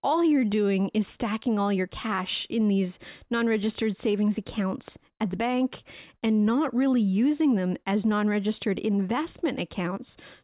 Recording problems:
high frequencies cut off; severe; nothing above 4 kHz

